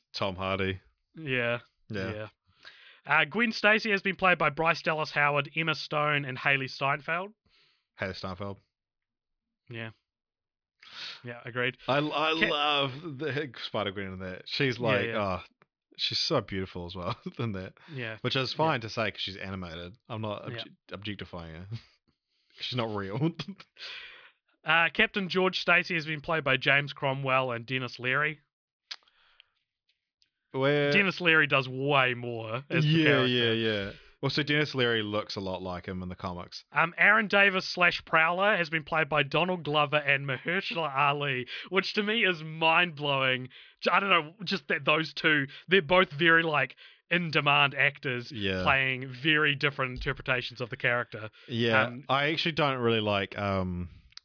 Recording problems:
high frequencies cut off; noticeable; nothing above 5.5 kHz

